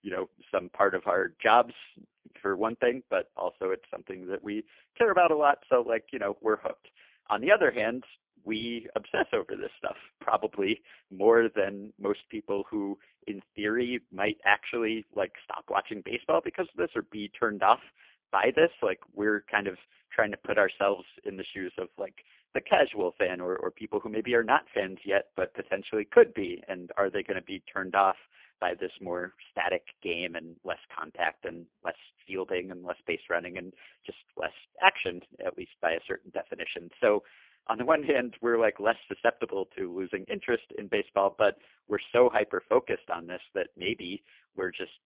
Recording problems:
phone-call audio; poor line; nothing above 3.5 kHz

